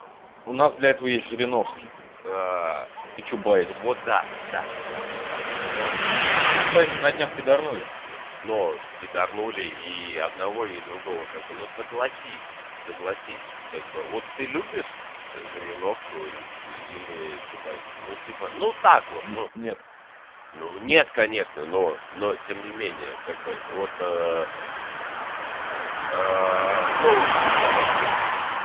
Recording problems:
phone-call audio; poor line; nothing above 3.5 kHz
traffic noise; loud; throughout; 3 dB below the speech

